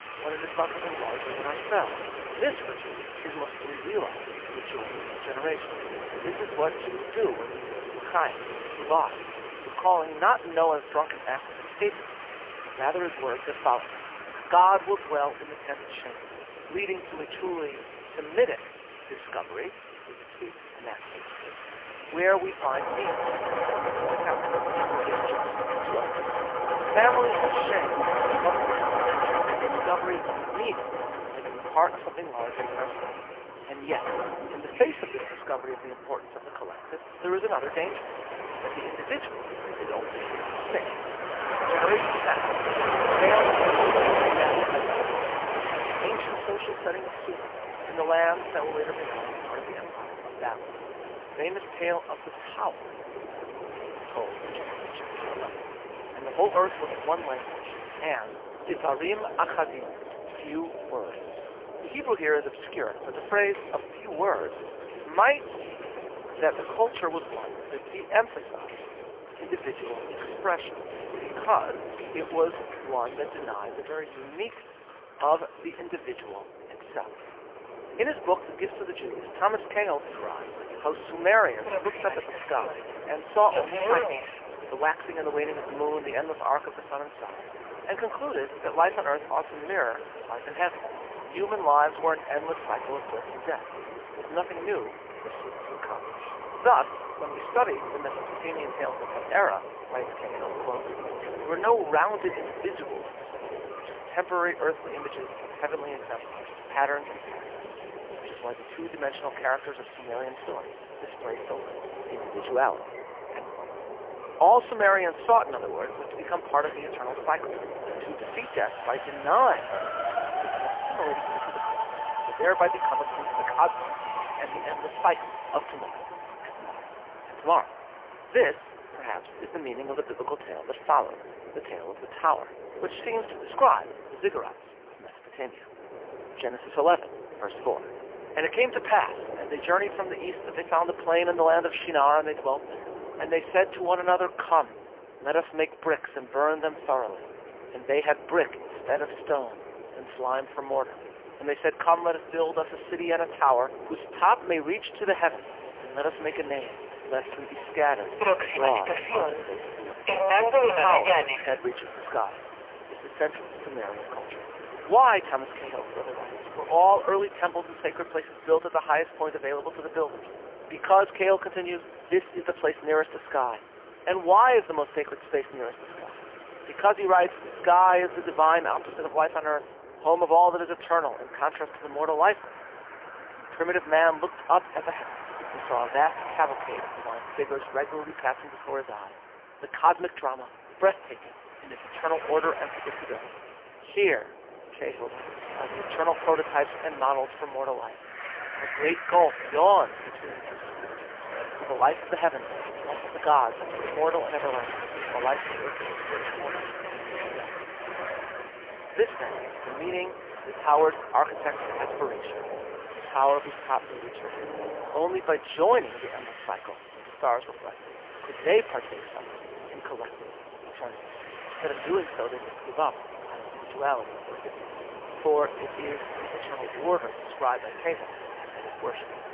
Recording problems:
phone-call audio; poor line; nothing above 3 kHz
rain or running water; loud; throughout; 9 dB below the speech
train or aircraft noise; loud; throughout; 8 dB below the speech
traffic noise; noticeable; throughout; 15 dB below the speech

